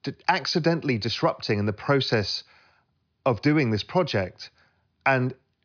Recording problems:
high frequencies cut off; noticeable; nothing above 5.5 kHz

